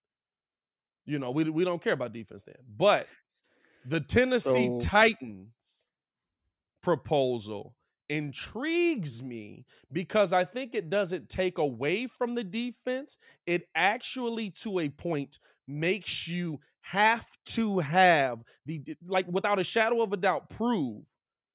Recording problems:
high frequencies cut off; severe; nothing above 4 kHz
uneven, jittery; strongly; from 4 to 19 s

